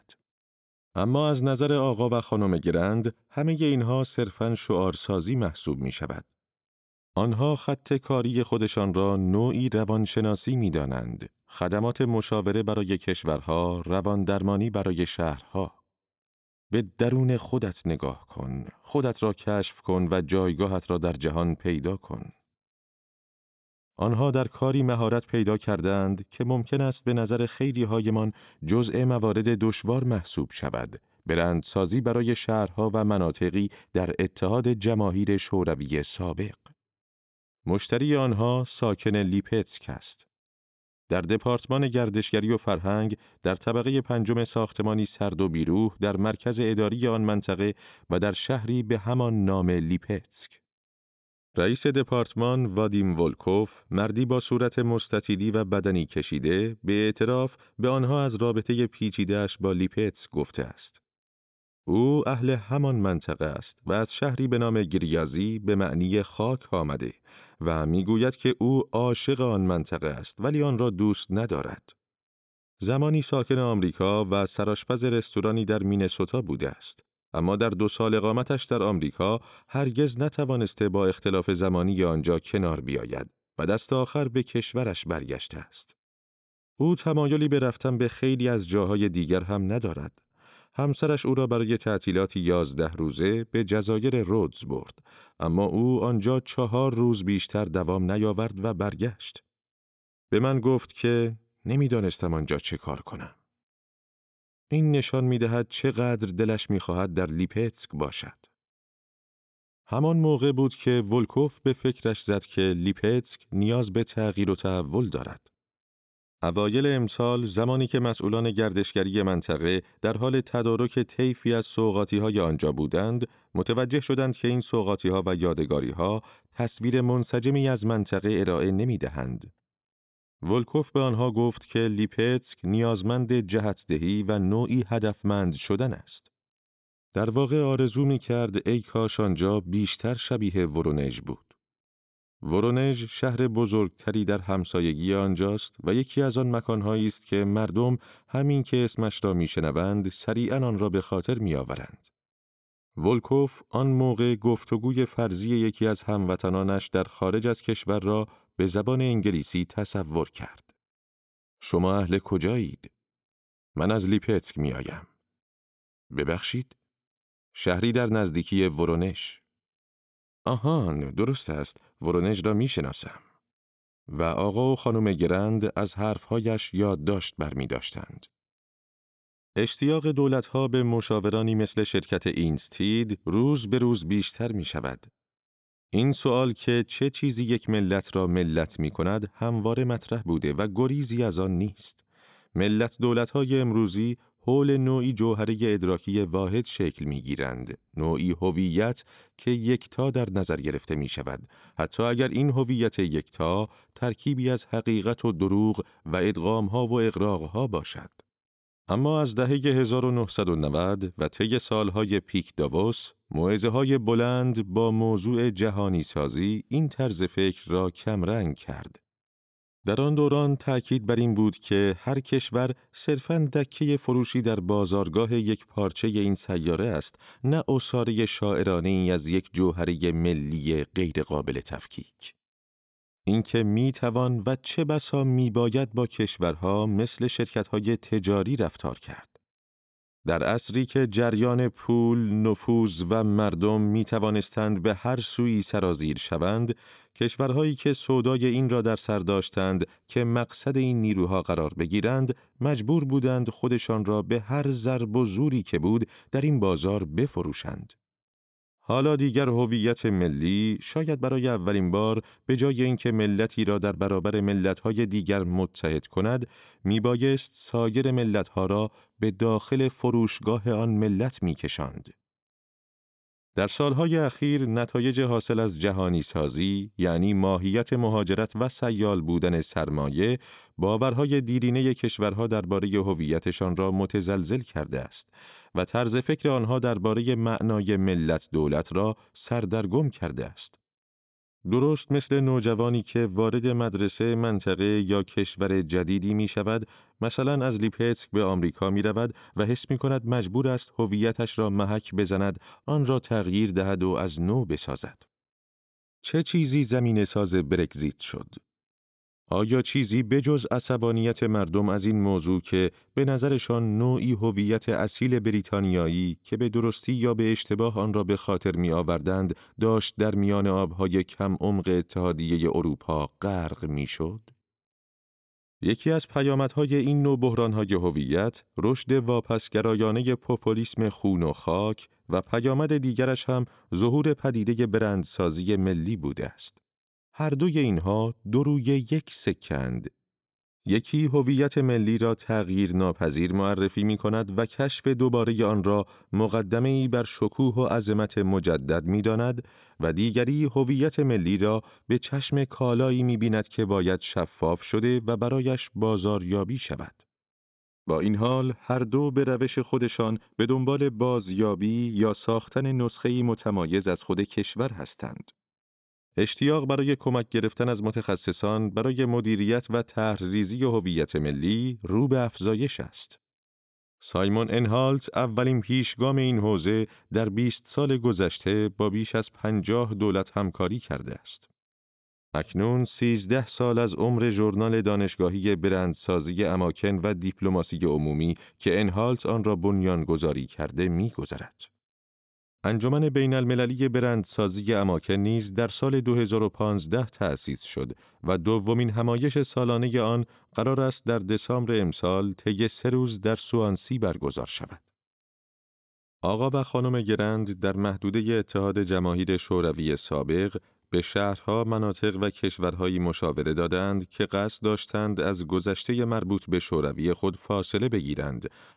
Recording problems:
high frequencies cut off; severe; nothing above 4 kHz

